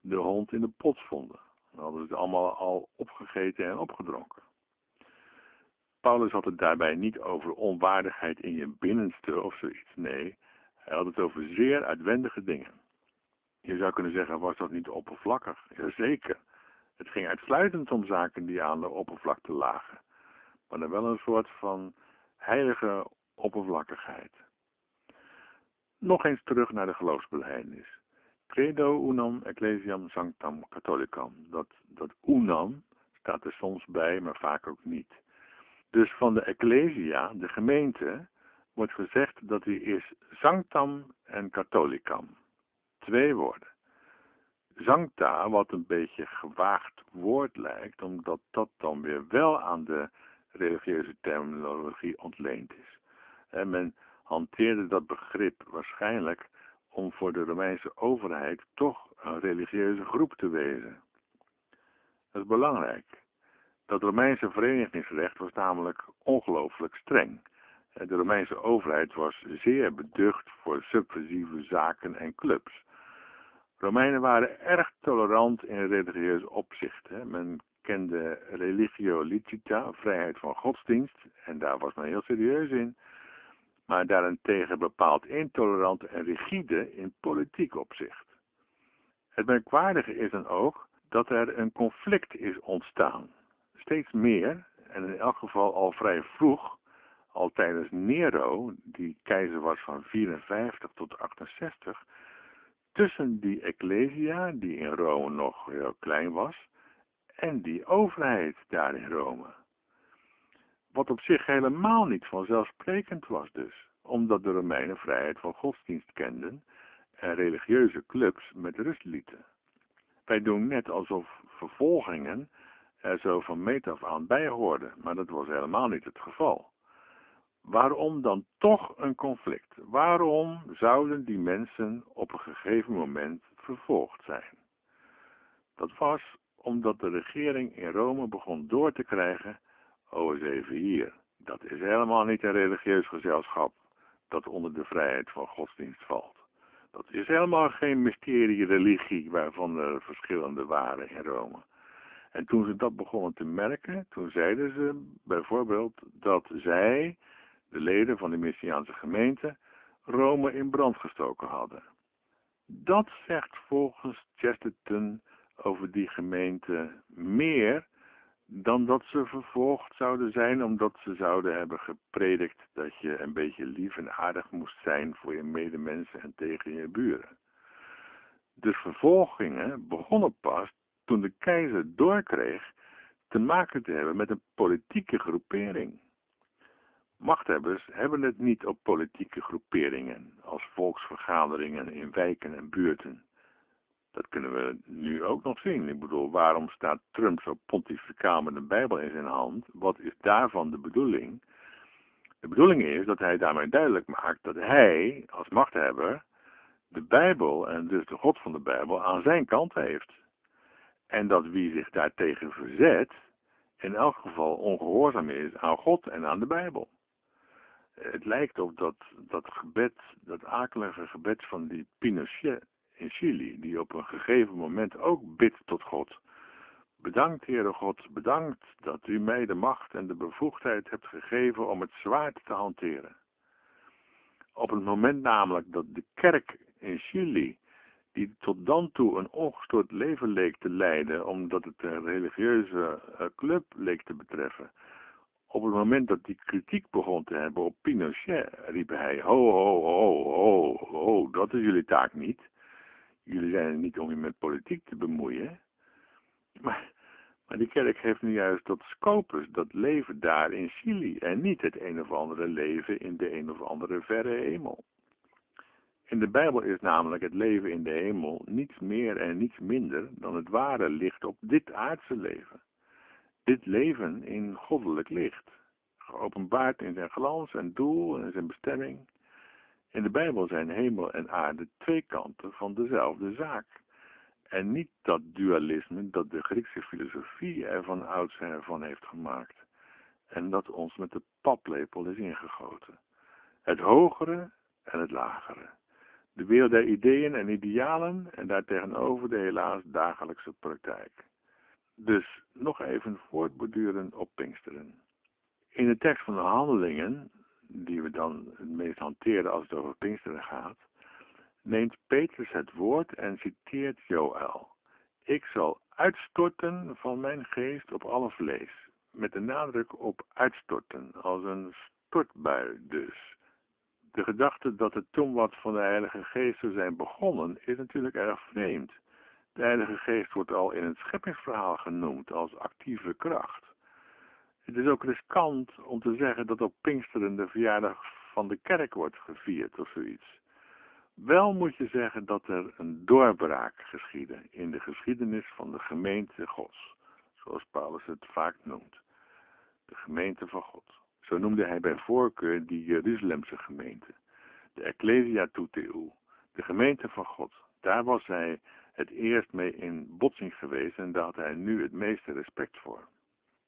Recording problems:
phone-call audio; poor line

